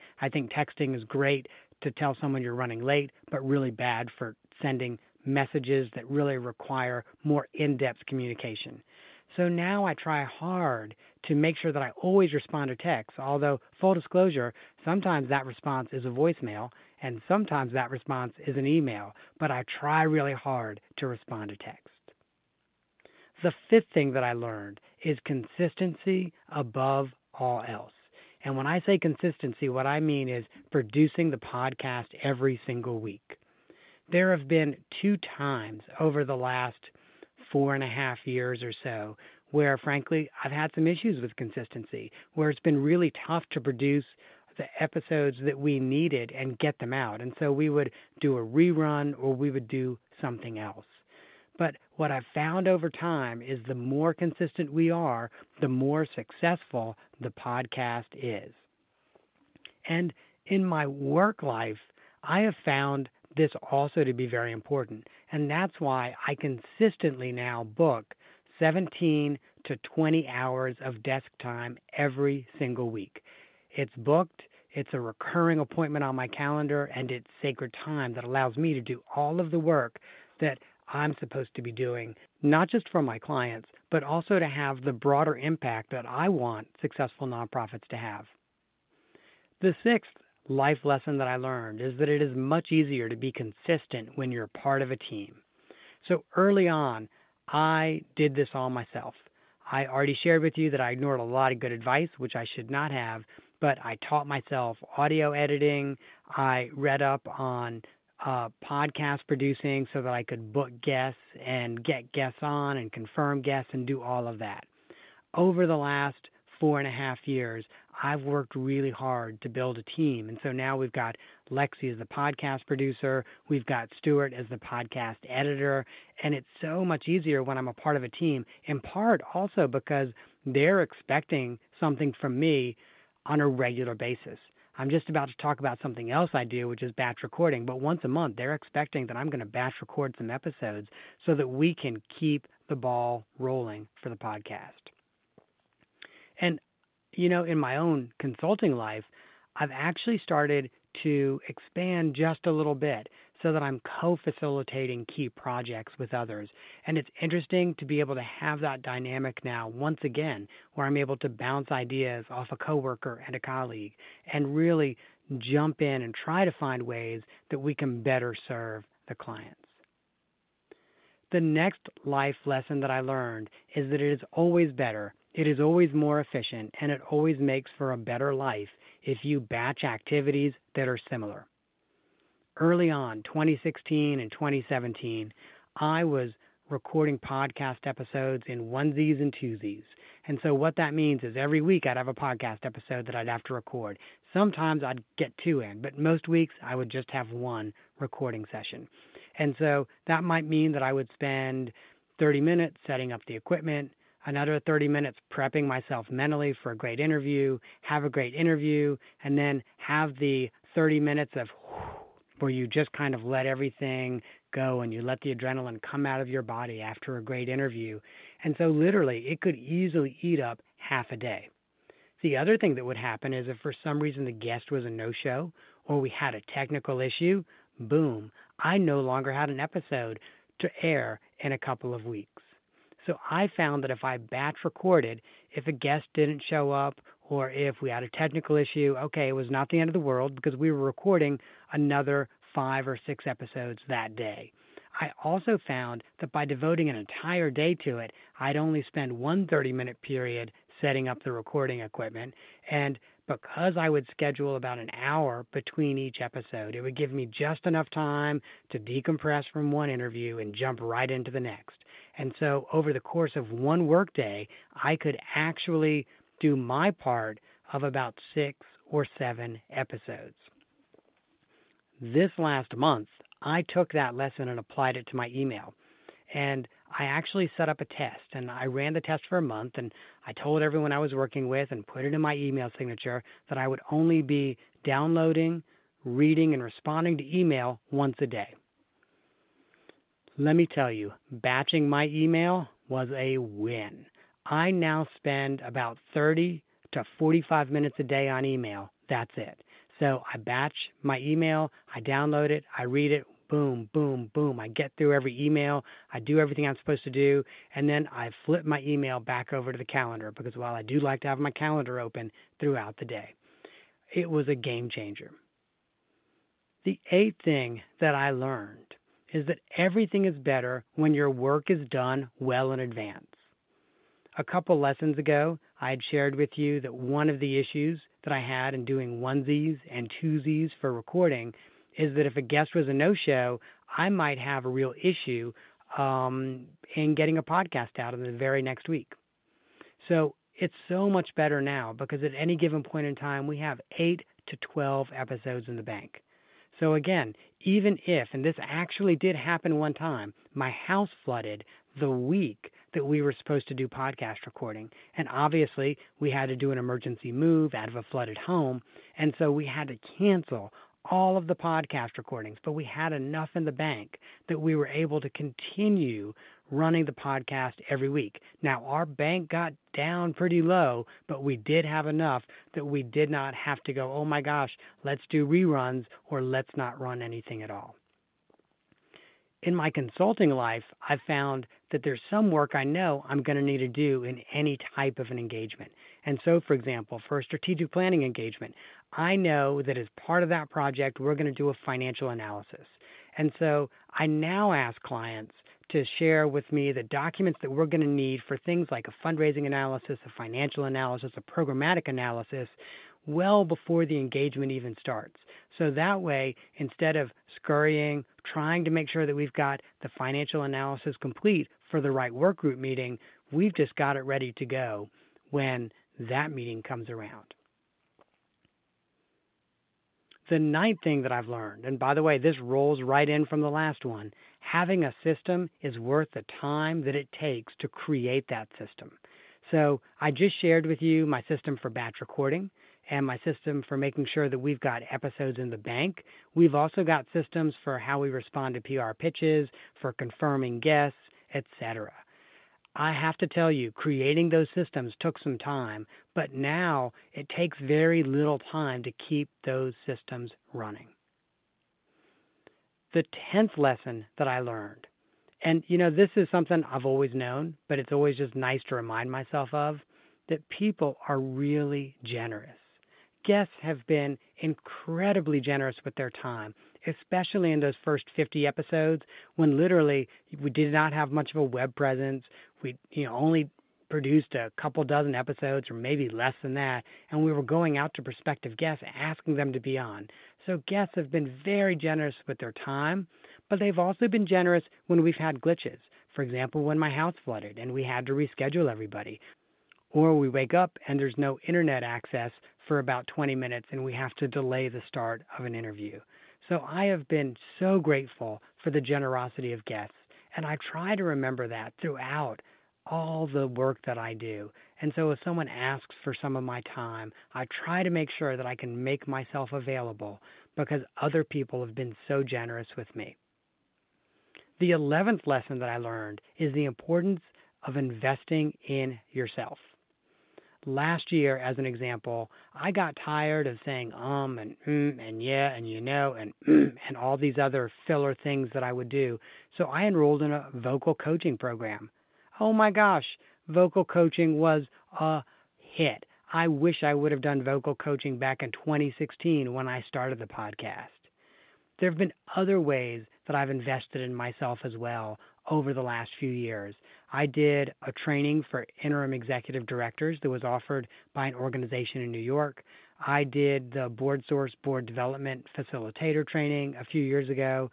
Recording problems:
phone-call audio; nothing above 3.5 kHz

